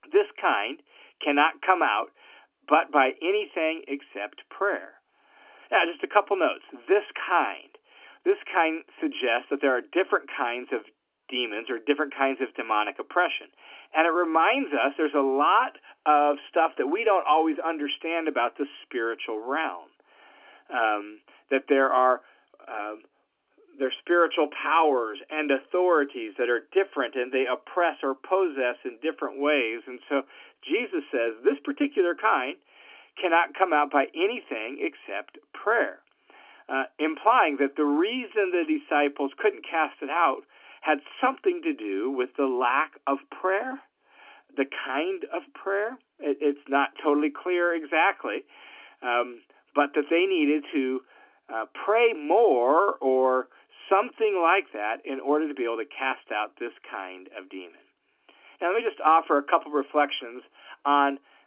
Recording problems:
phone-call audio; nothing above 3 kHz

